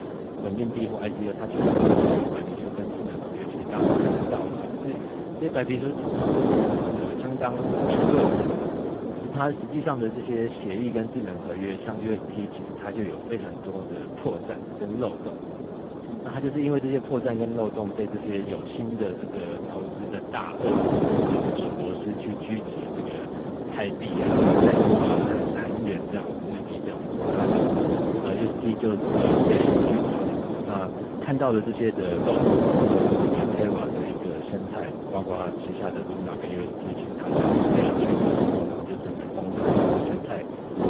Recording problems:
phone-call audio; poor line
wind noise on the microphone; heavy; 4 dB above the speech

